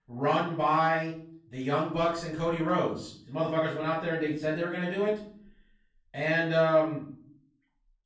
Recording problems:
off-mic speech; far
room echo; noticeable; dies away in 0.5 s
high frequencies cut off; noticeable; nothing above 8 kHz

